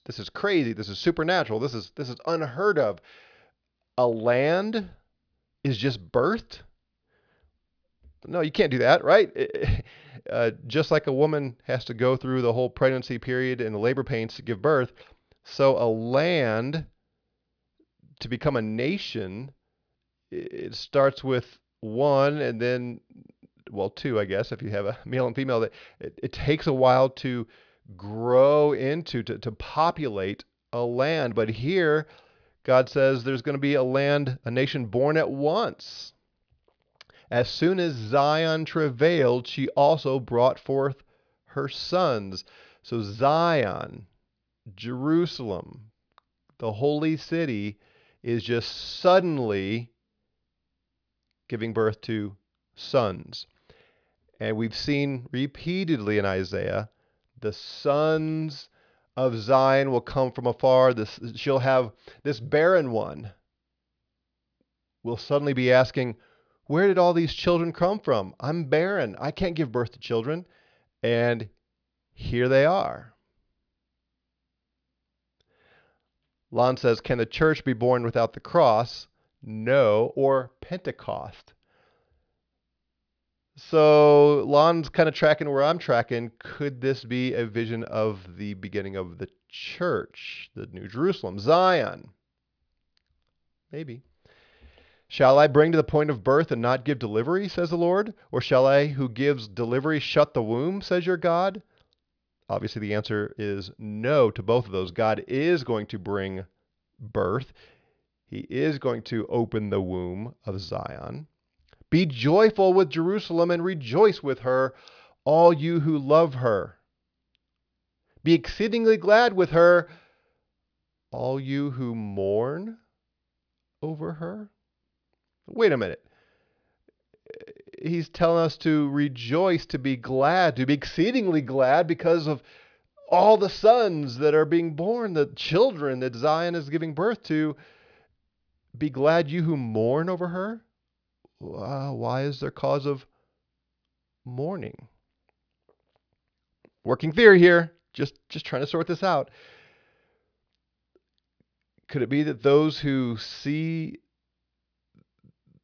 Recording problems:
high frequencies cut off; noticeable; nothing above 5.5 kHz

